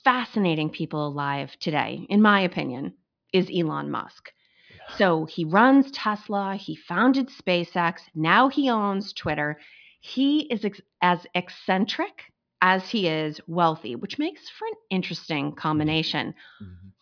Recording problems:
high frequencies cut off; noticeable; nothing above 5.5 kHz

